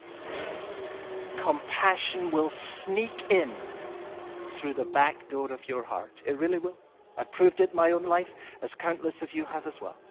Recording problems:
phone-call audio; poor line; nothing above 3.5 kHz
traffic noise; noticeable; throughout; 15 dB below the speech

